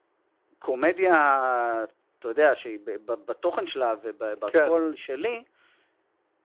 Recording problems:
phone-call audio

